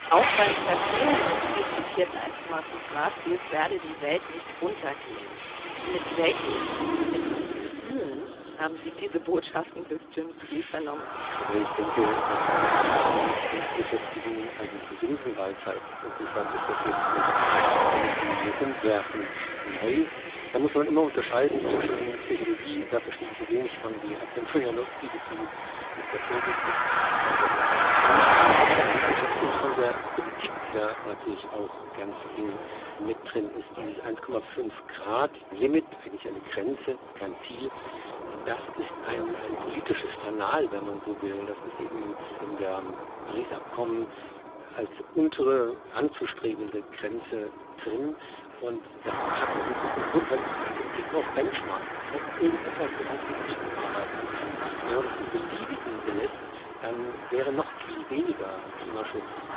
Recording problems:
phone-call audio; poor line
traffic noise; very loud; throughout; 2 dB above the speech

